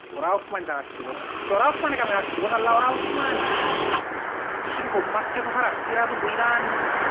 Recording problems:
phone-call audio; nothing above 3 kHz
traffic noise; loud; throughout; 2 dB below the speech

